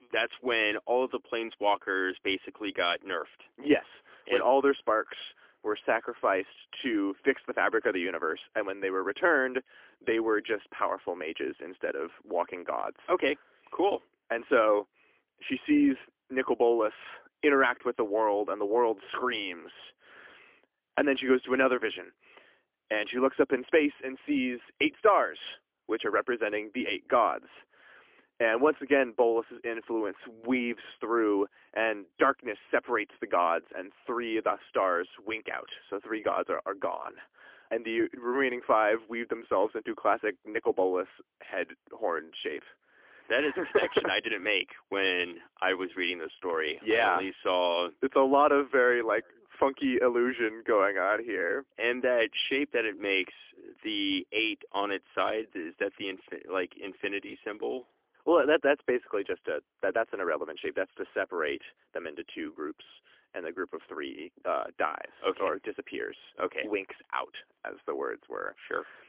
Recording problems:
phone-call audio; poor line; nothing above 3.5 kHz

